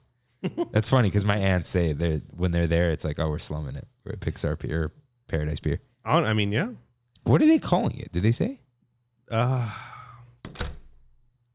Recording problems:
high frequencies cut off; severe; nothing above 4 kHz
door banging; faint; at 10 s; peak 10 dB below the speech

